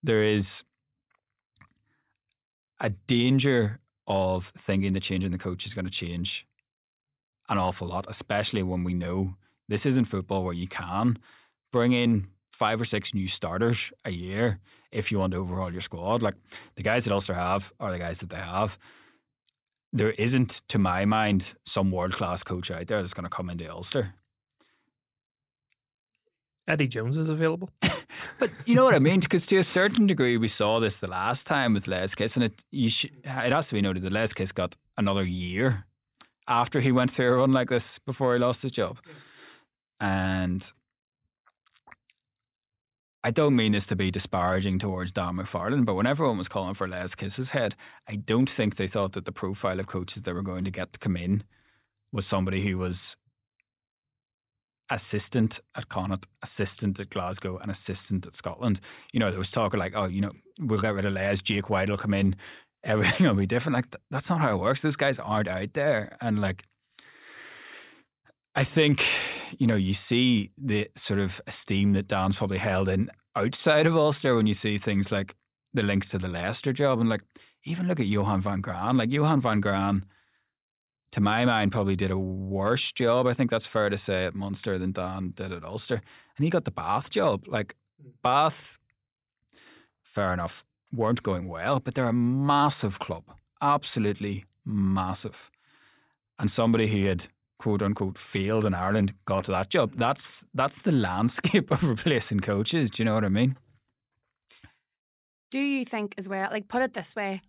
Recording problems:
high frequencies cut off; severe; nothing above 4 kHz

